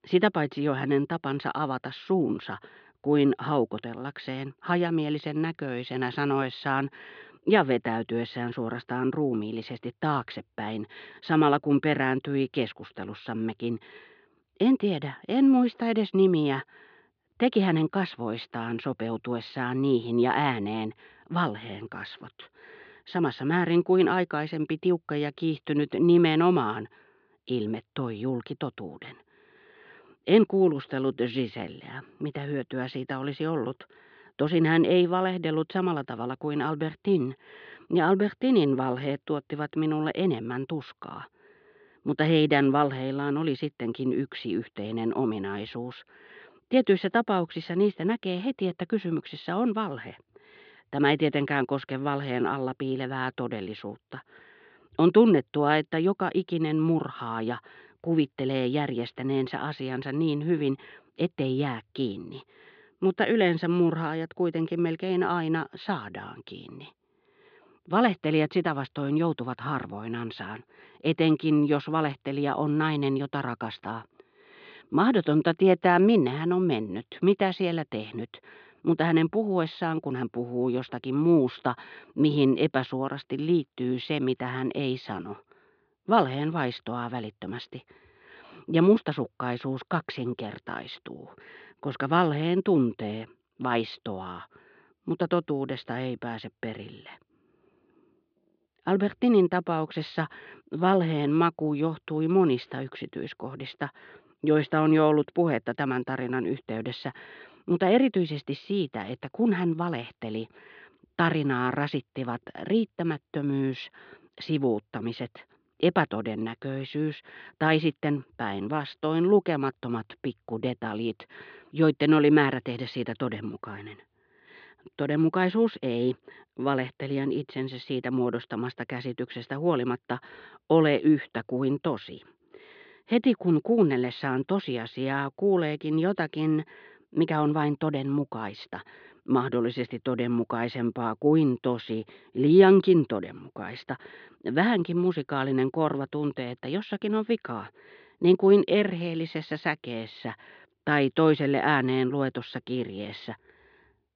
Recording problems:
muffled; slightly; fading above 3.5 kHz
high frequencies cut off; noticeable; nothing above 5.5 kHz

